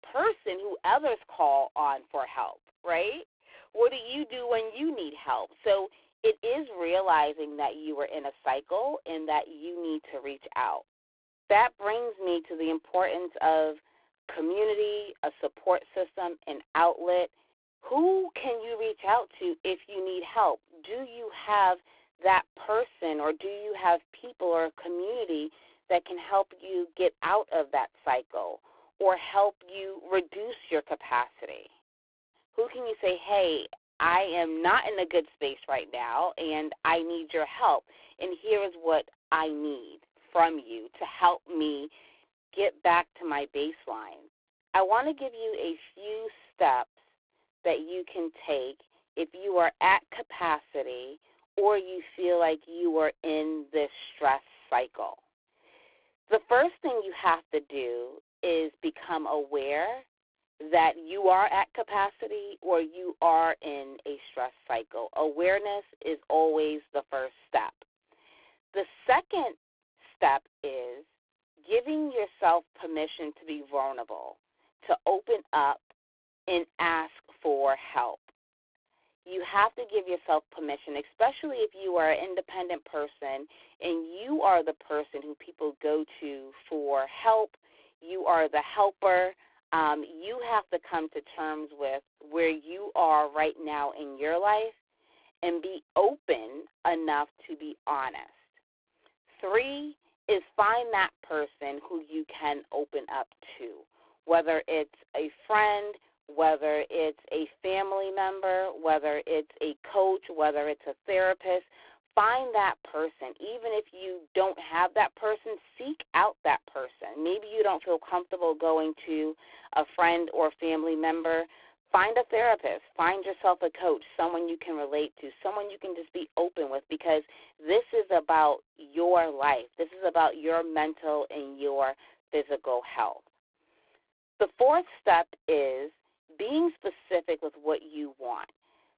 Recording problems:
phone-call audio; poor line; nothing above 3.5 kHz

